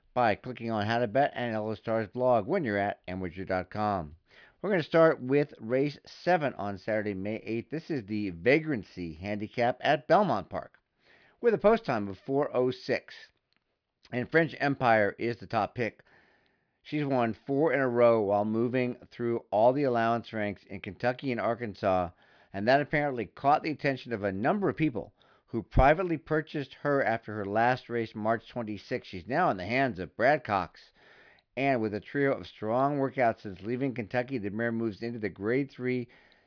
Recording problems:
high frequencies cut off; noticeable; nothing above 5.5 kHz

